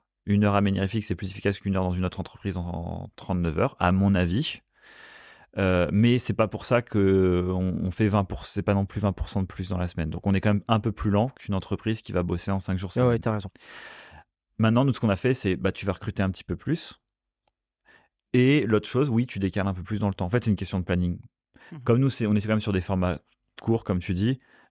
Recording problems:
high frequencies cut off; severe; nothing above 4 kHz

